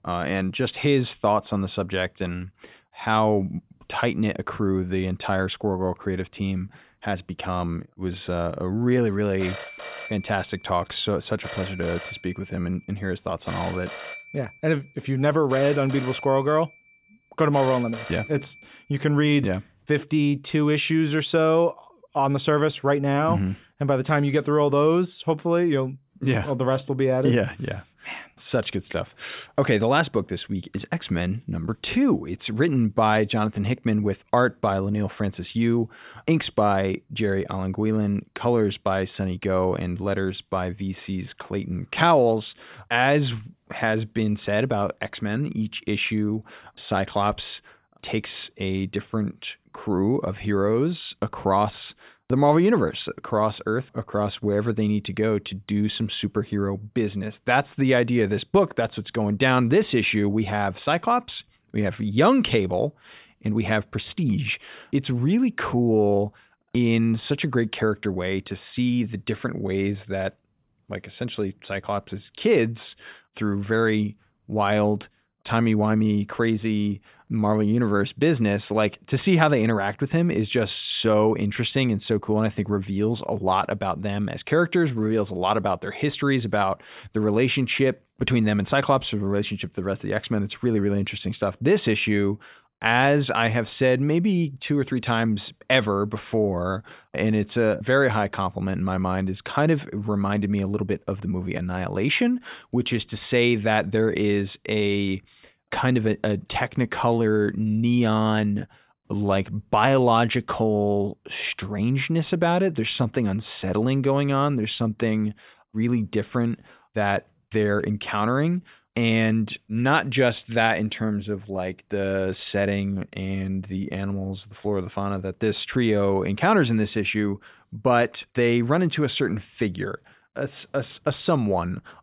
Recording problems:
high frequencies cut off; severe; nothing above 4 kHz
phone ringing; faint; from 9.5 to 19 s; peak 10 dB below the speech

